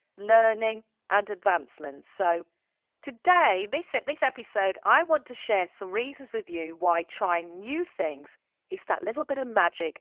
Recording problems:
phone-call audio; nothing above 3 kHz

